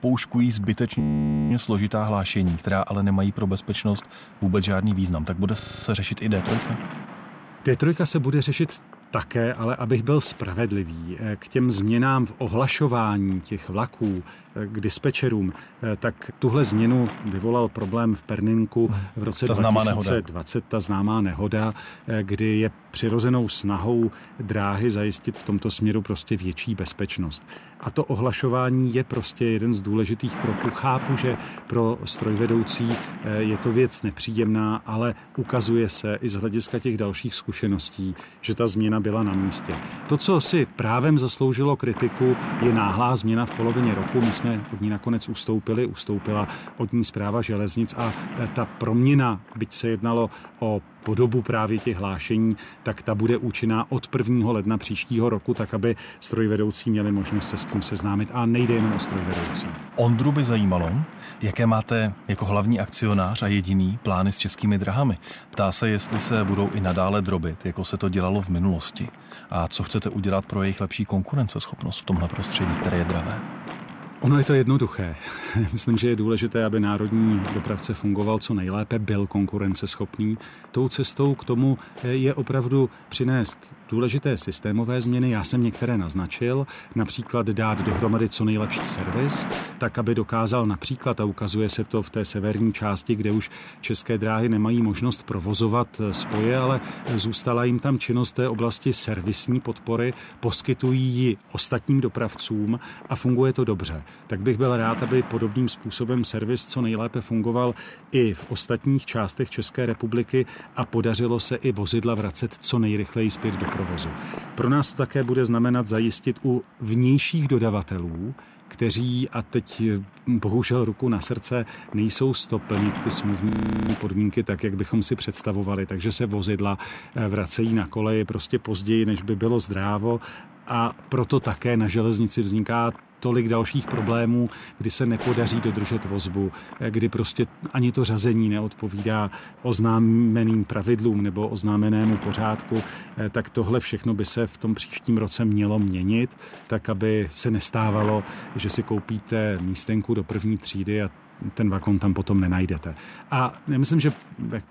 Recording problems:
high frequencies cut off; severe; nothing above 4 kHz
wind noise on the microphone; occasional gusts; 10 dB below the speech
audio freezing; at 1 s for 0.5 s, at 5.5 s and at 2:03

